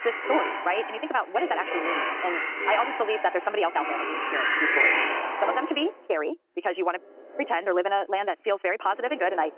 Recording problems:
wrong speed, natural pitch; too fast; 1.6 times normal speed
phone-call audio; nothing above 3 kHz
household noises; very loud; throughout; 1 dB above the speech

